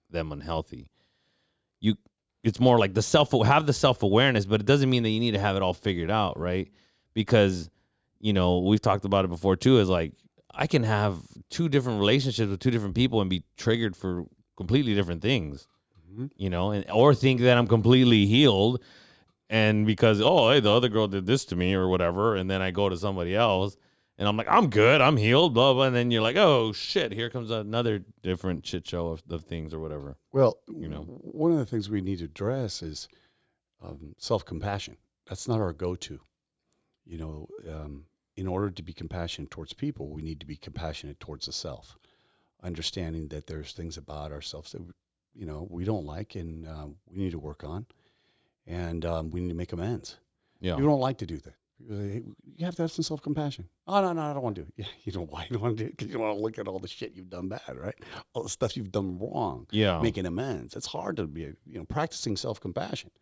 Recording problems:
high frequencies cut off; noticeable; nothing above 8 kHz

